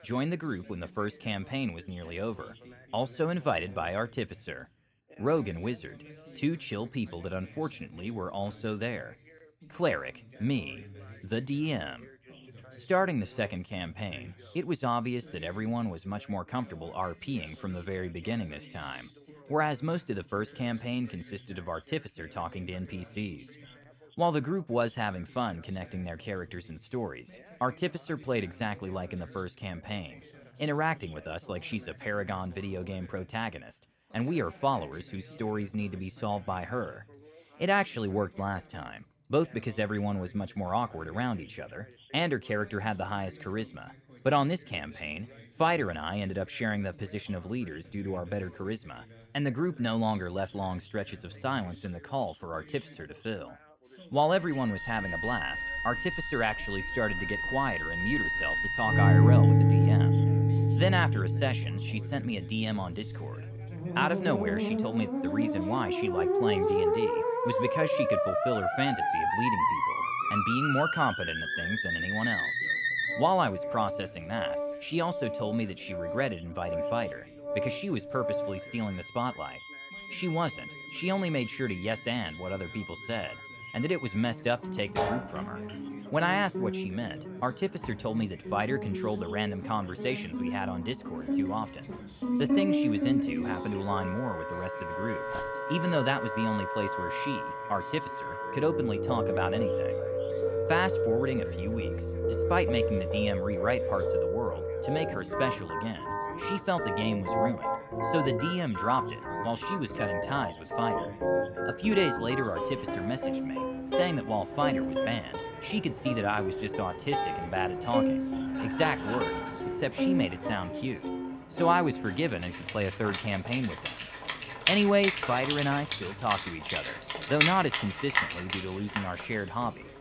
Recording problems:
high frequencies cut off; severe; nothing above 4 kHz
background music; very loud; from 55 s on; 2 dB above the speech
background chatter; noticeable; throughout; 2 voices, 20 dB below the speech
dog barking; faint; at 1:35; peak 15 dB below the speech

